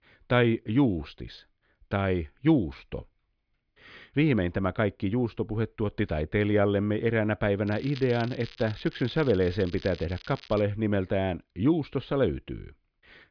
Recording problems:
high frequencies cut off; noticeable; nothing above 5.5 kHz
crackling; noticeable; from 7.5 to 11 s; 20 dB below the speech

